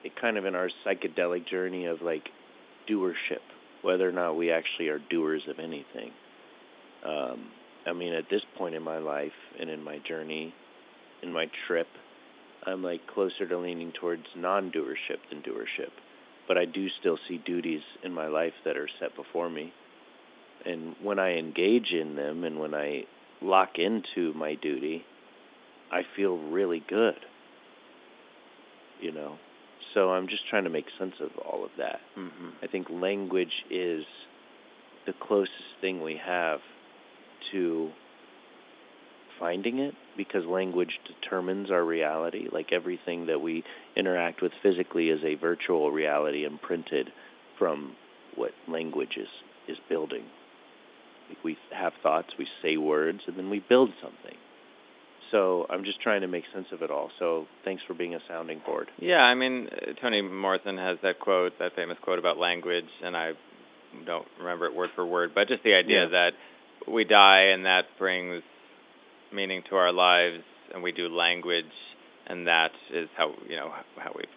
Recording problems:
phone-call audio; nothing above 3.5 kHz
hiss; faint; throughout; 25 dB below the speech

